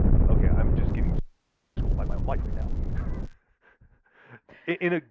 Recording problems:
muffled; very; fading above 2 kHz
high frequencies cut off; slight; nothing above 8 kHz
wind noise on the microphone; heavy; until 3.5 s; 4 dB below the speech
crackling; faint; from 1 to 3.5 s; 30 dB below the speech
audio freezing; at 1 s for 0.5 s

